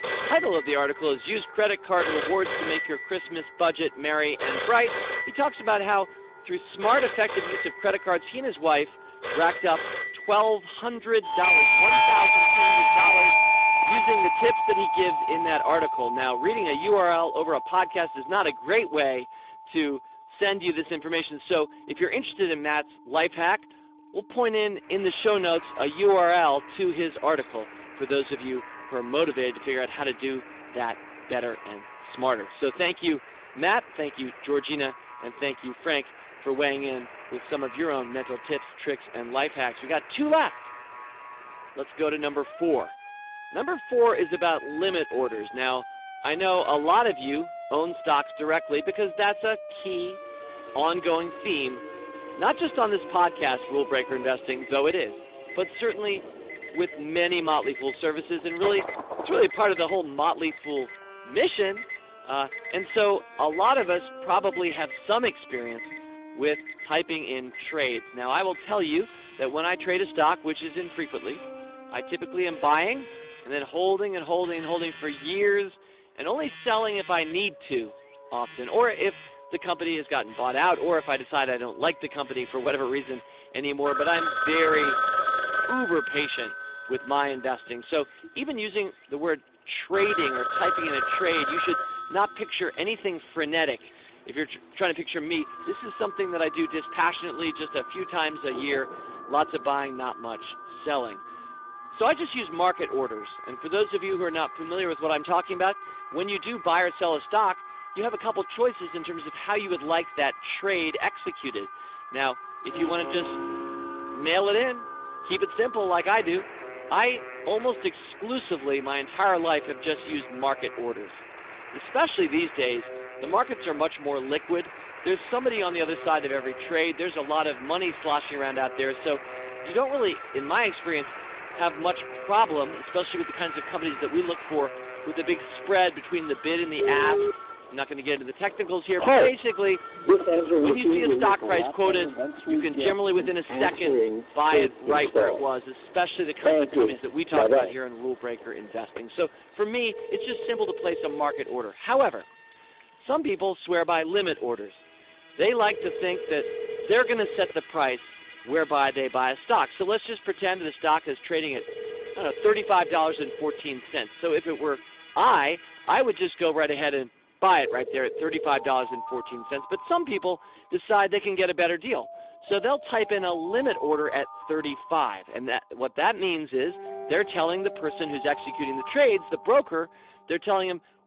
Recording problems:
phone-call audio; nothing above 3.5 kHz
distortion; slight; 2% of the sound clipped
alarms or sirens; loud; throughout; 2 dB below the speech
background music; noticeable; throughout; 20 dB below the speech
rain or running water; faint; throughout; 25 dB below the speech

